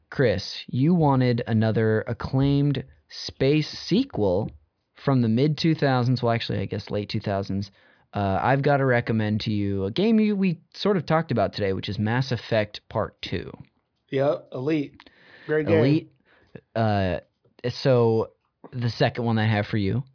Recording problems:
high frequencies cut off; noticeable; nothing above 5.5 kHz

